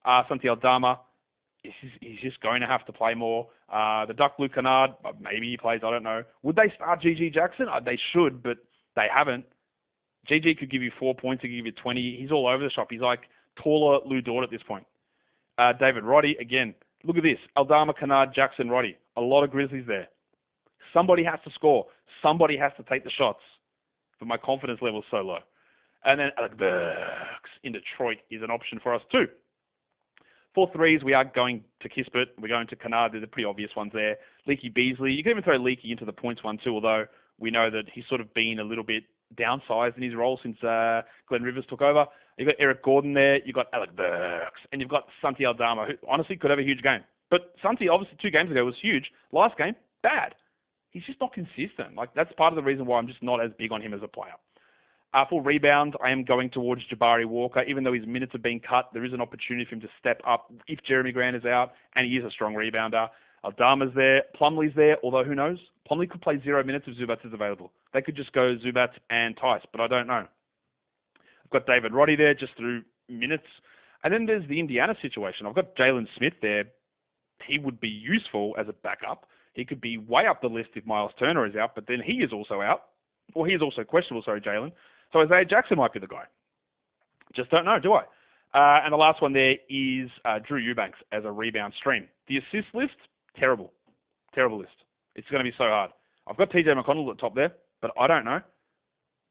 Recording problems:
phone-call audio; nothing above 3.5 kHz

